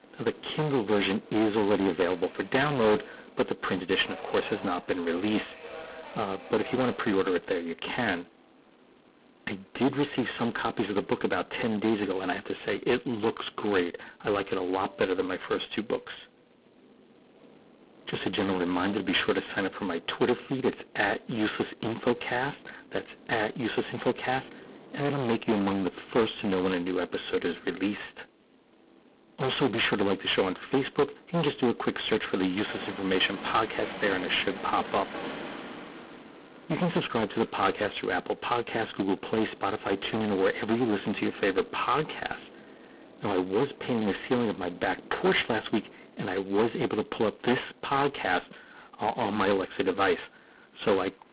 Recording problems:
phone-call audio; poor line; nothing above 3.5 kHz
distortion; heavy; 8% of the sound clipped
train or aircraft noise; noticeable; throughout; 20 dB below the speech

